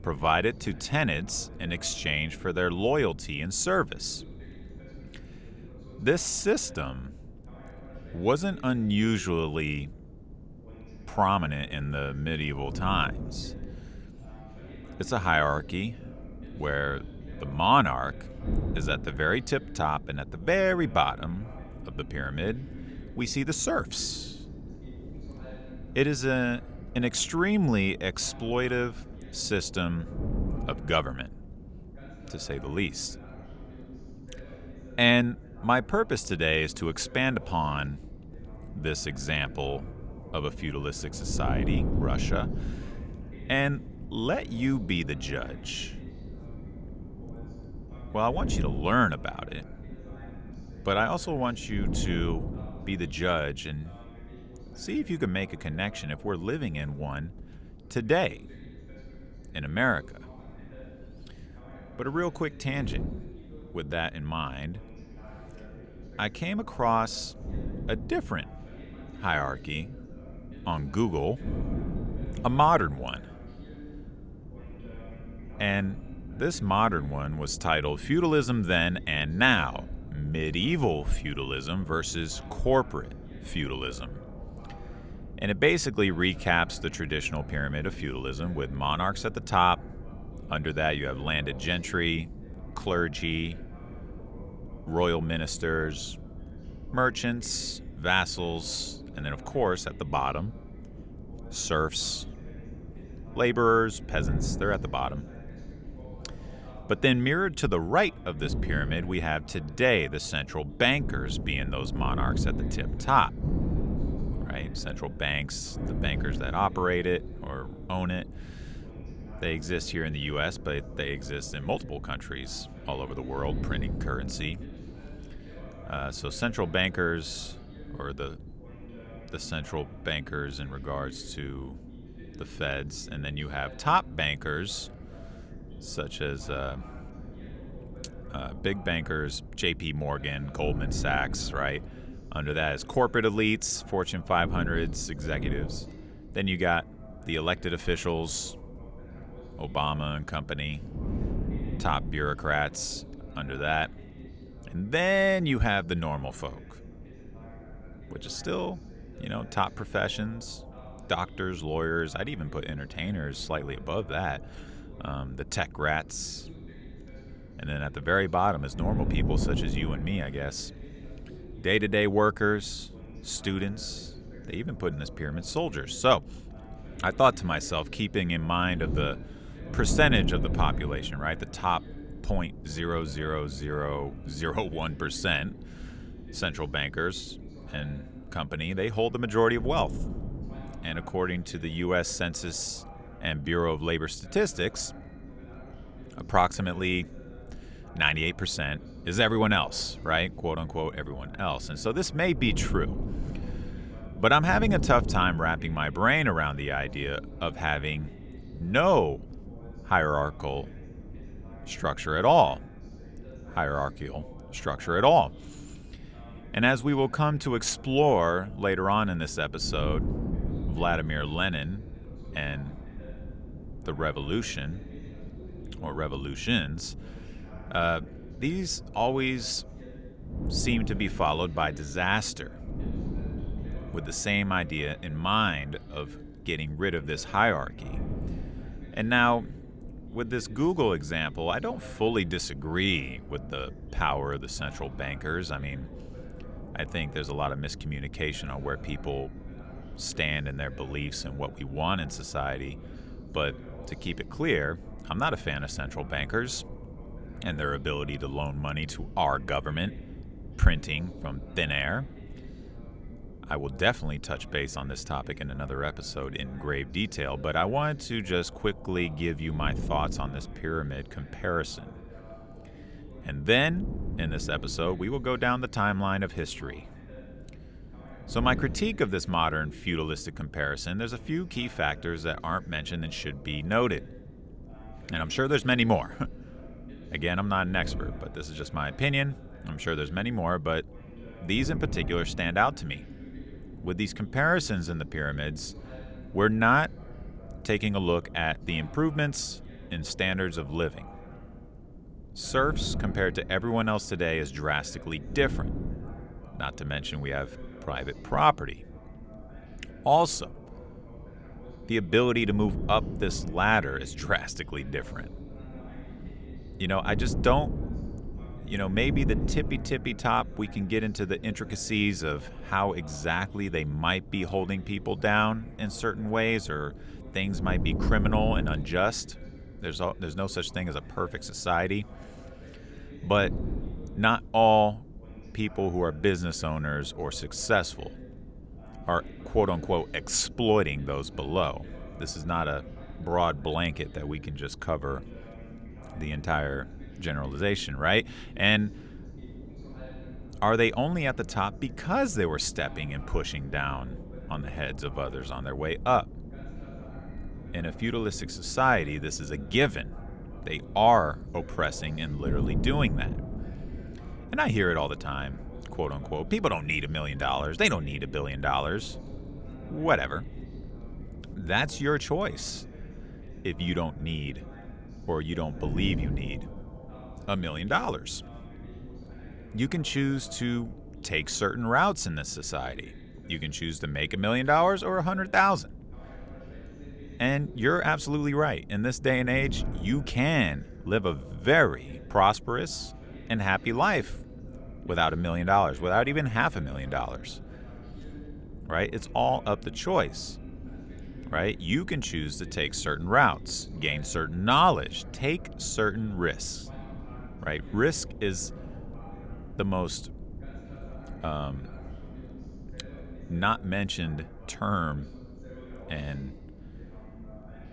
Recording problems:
high frequencies cut off; noticeable; nothing above 8 kHz
wind noise on the microphone; occasional gusts; 20 dB below the speech
voice in the background; faint; throughout; 20 dB below the speech

